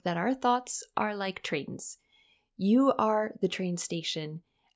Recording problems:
high frequencies cut off; noticeable; nothing above 8 kHz

